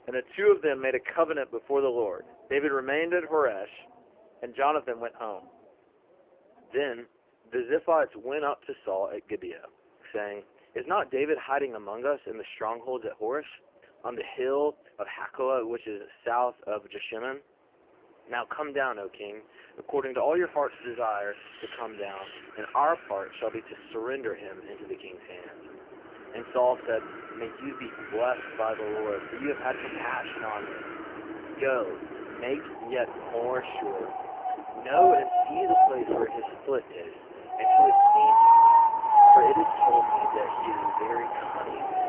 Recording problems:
phone-call audio; poor line; nothing above 3 kHz
wind in the background; very loud; throughout; 8 dB above the speech

